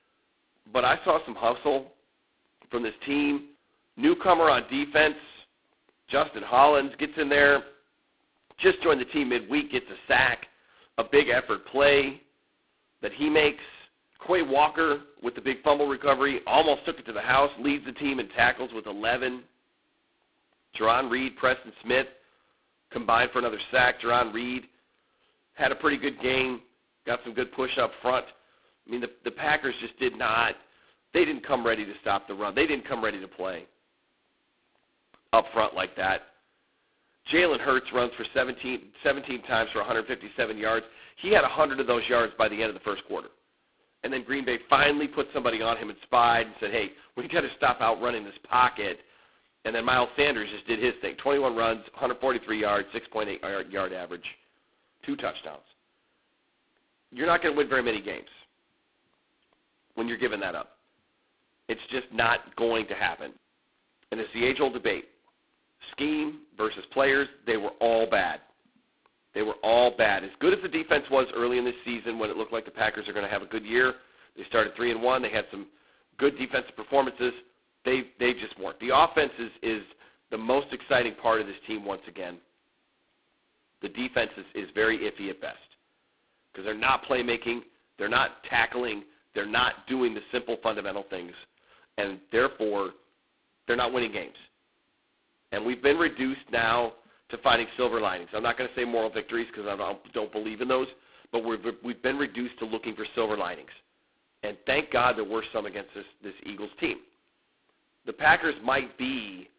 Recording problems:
phone-call audio; poor line; nothing above 4 kHz

